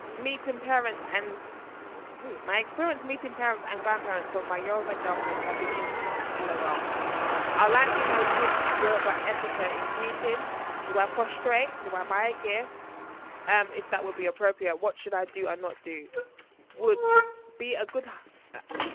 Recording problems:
phone-call audio
traffic noise; loud; throughout; 1 dB below the speech

